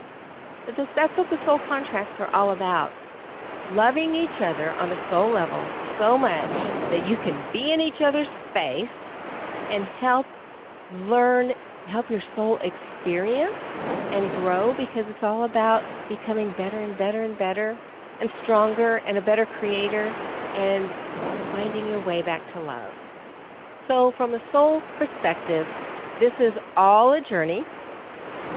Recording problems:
phone-call audio
wind noise on the microphone; occasional gusts; 10 dB below the speech

